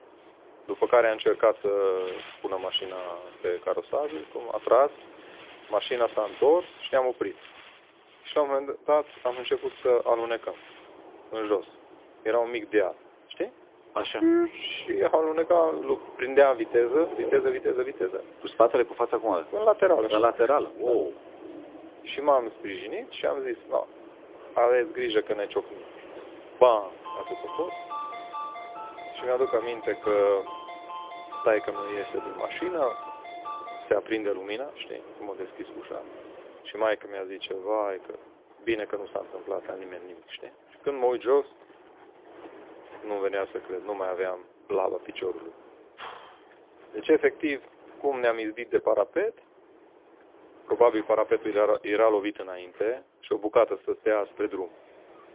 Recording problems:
phone-call audio; poor line; nothing above 3.5 kHz
wind in the background; faint; throughout; 20 dB below the speech
phone ringing; noticeable; from 27 to 34 s; peak 9 dB below the speech

